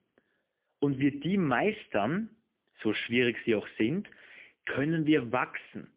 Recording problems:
phone-call audio; poor line; nothing above 3.5 kHz

